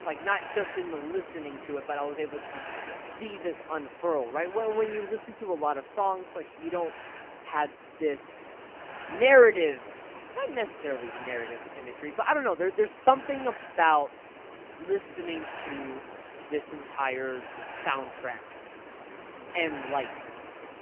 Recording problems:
phone-call audio; poor line; nothing above 3 kHz
hiss; noticeable; throughout; 15 dB below the speech

